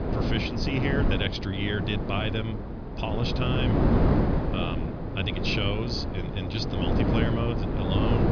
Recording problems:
high frequencies cut off; noticeable; nothing above 5.5 kHz
wind noise on the microphone; heavy; 1 dB below the speech

